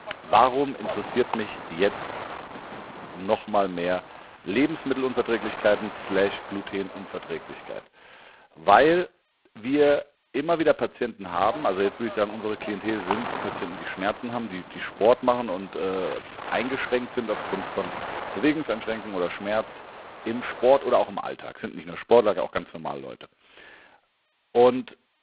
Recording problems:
phone-call audio; poor line; nothing above 4 kHz
wind noise on the microphone; occasional gusts; until 8 s and from 11 to 21 s; 10 dB below the speech

